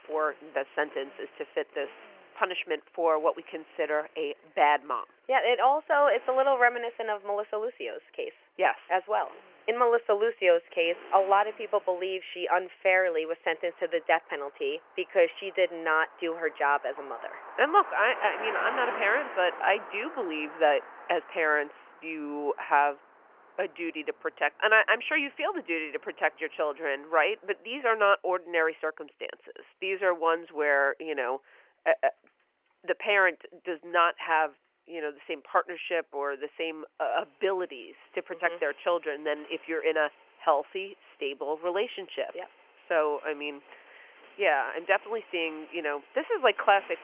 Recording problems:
phone-call audio; nothing above 3 kHz
traffic noise; noticeable; throughout; 15 dB below the speech

